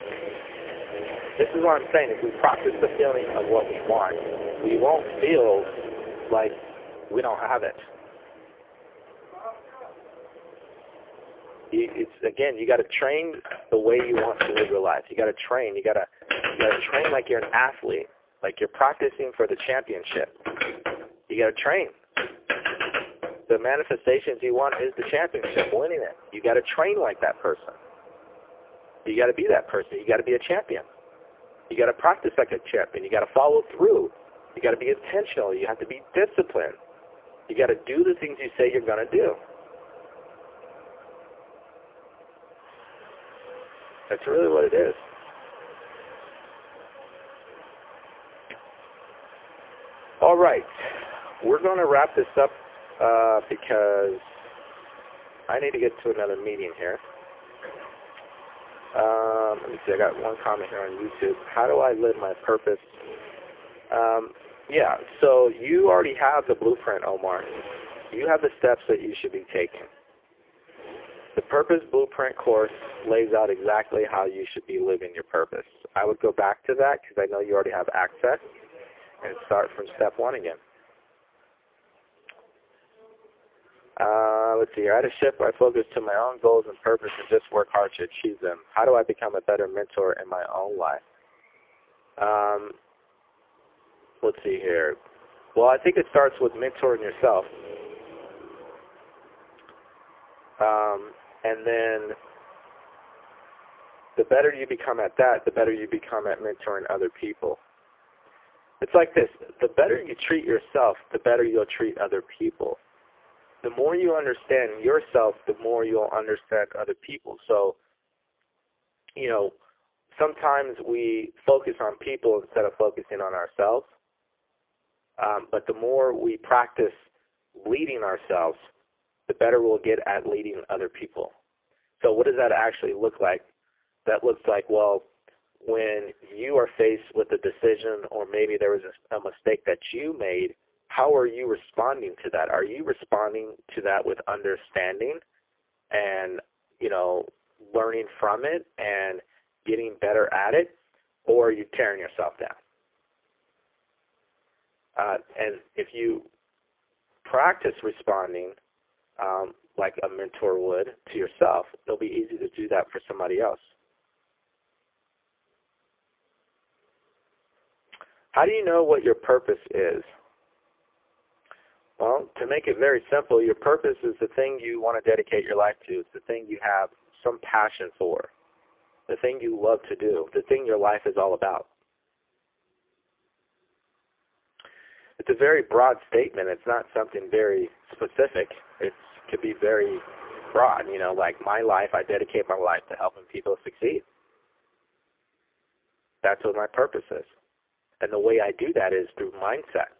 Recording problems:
phone-call audio; poor line; nothing above 3.5 kHz
traffic noise; noticeable; throughout; 15 dB below the speech

